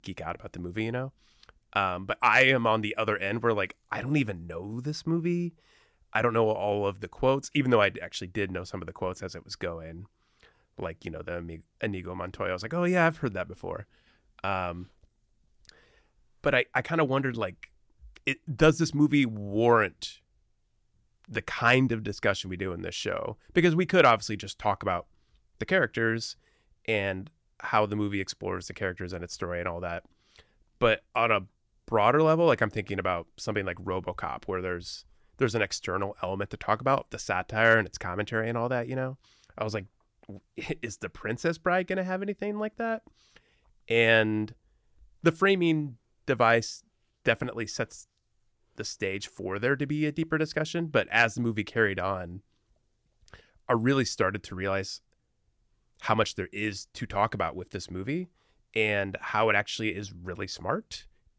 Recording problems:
high frequencies cut off; noticeable; nothing above 8 kHz

